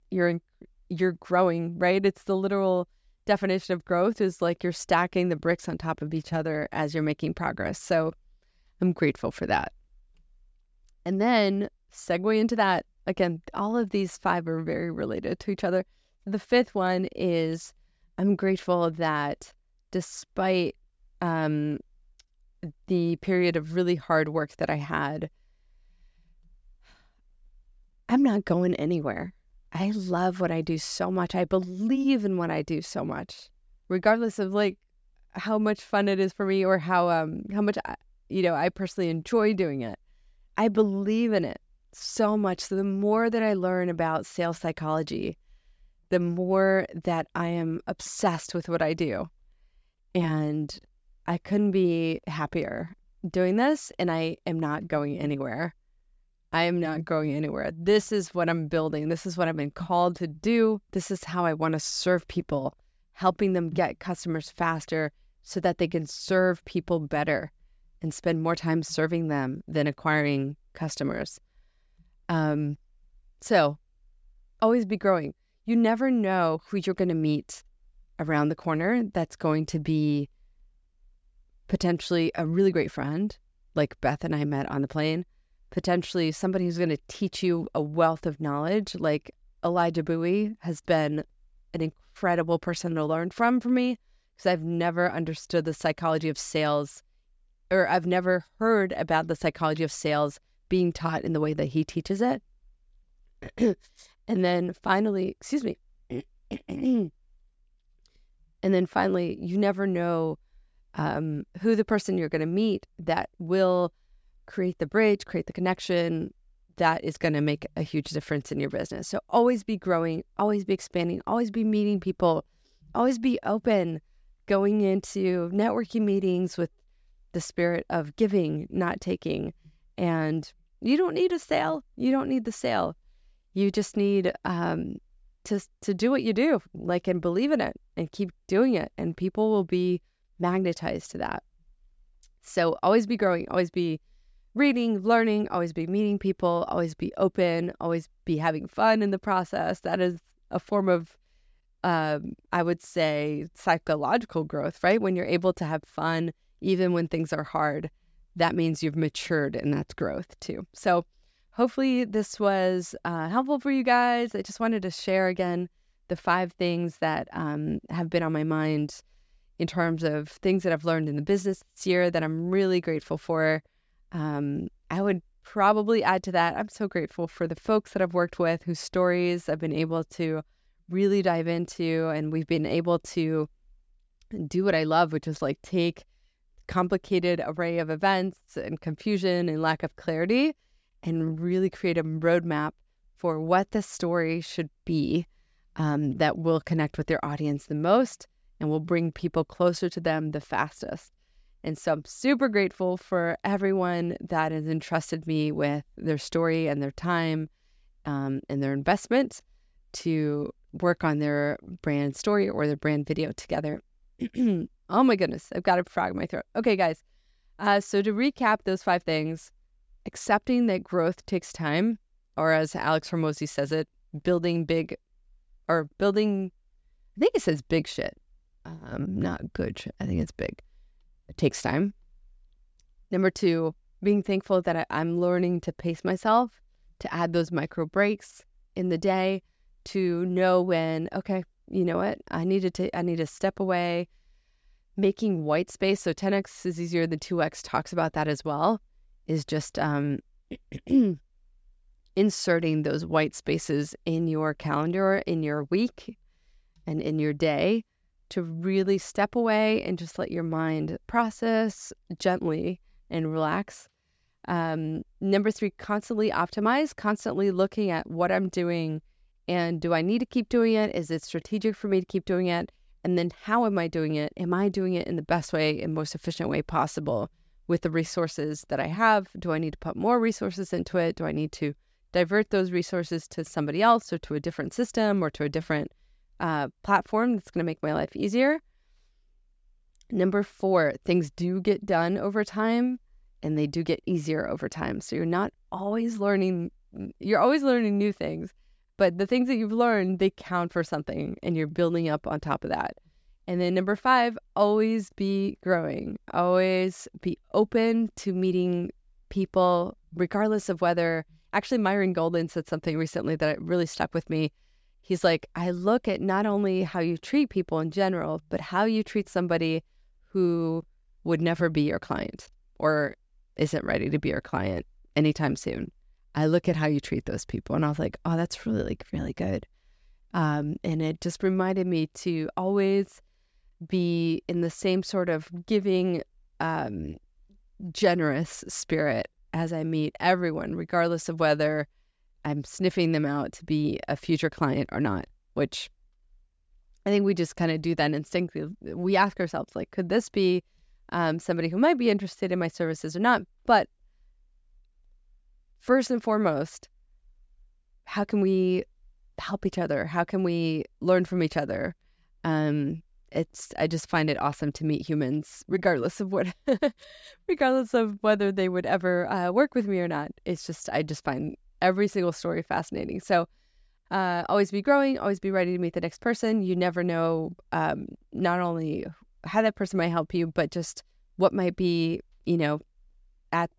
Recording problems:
high frequencies cut off; noticeable; nothing above 8 kHz

